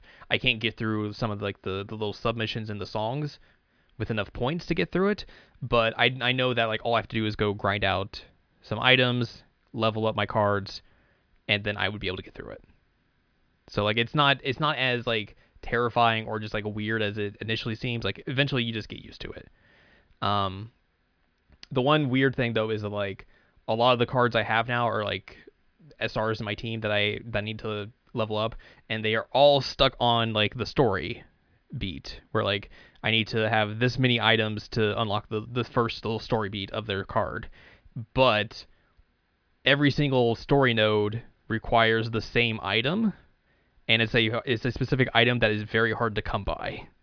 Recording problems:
high frequencies cut off; noticeable; nothing above 5.5 kHz

